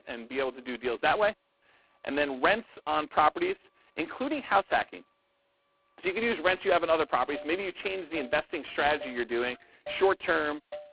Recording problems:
phone-call audio; poor line; nothing above 4 kHz
traffic noise; noticeable; throughout; 20 dB below the speech

